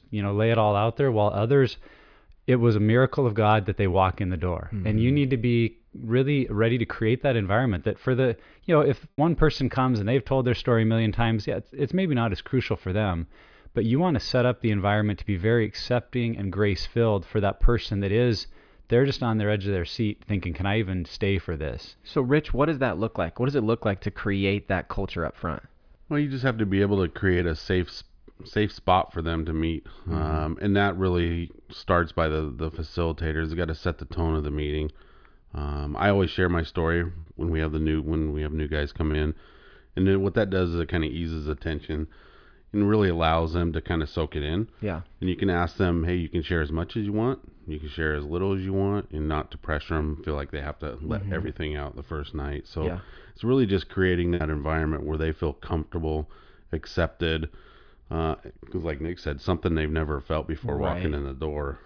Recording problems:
high frequencies cut off; noticeable; nothing above 5.5 kHz
choppy; occasionally; under 1% of the speech affected

